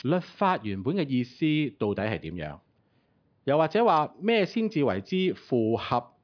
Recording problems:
high frequencies cut off; noticeable; nothing above 5.5 kHz
household noises; faint; throughout; 30 dB below the speech

